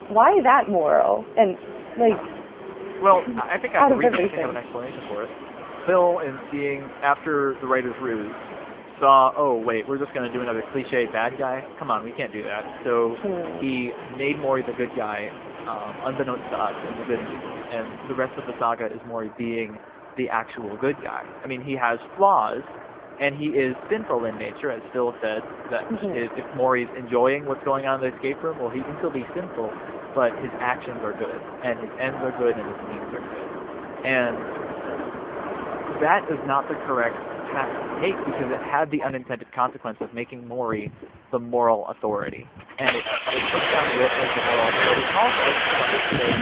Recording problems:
phone-call audio; poor line
traffic noise; loud; throughout; 6 dB below the speech
background music; faint; throughout; 20 dB below the speech

